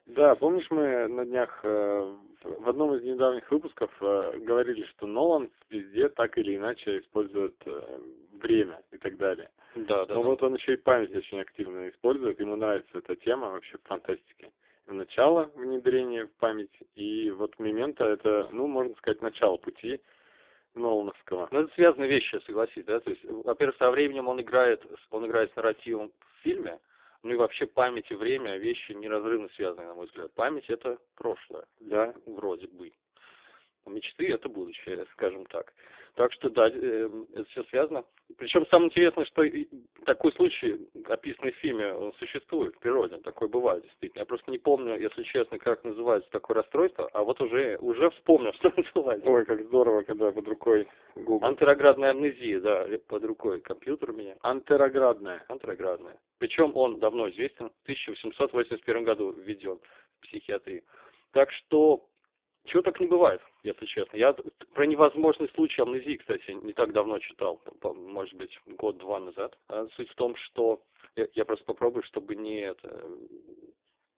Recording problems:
phone-call audio; poor line

